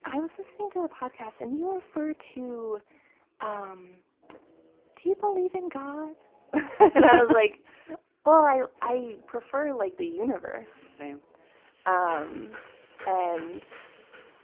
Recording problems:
phone-call audio; poor line
traffic noise; faint; throughout; 25 dB below the speech

